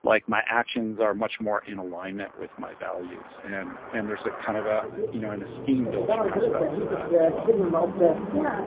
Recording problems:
phone-call audio; poor line; nothing above 3.5 kHz
traffic noise; very loud; throughout; 3 dB above the speech

